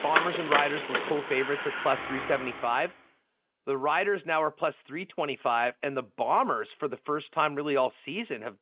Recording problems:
phone-call audio
traffic noise; loud; until 2.5 s; 2 dB below the speech

